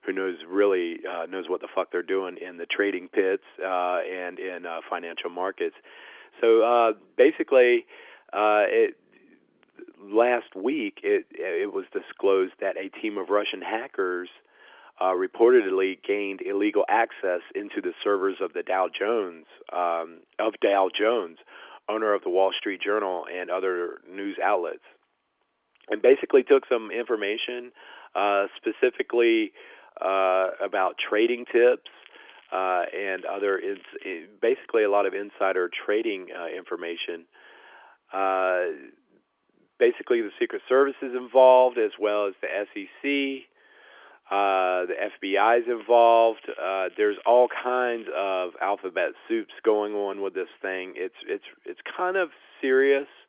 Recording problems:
phone-call audio; nothing above 3.5 kHz
crackling; faint; from 32 to 34 s and from 46 to 48 s; 25 dB below the speech

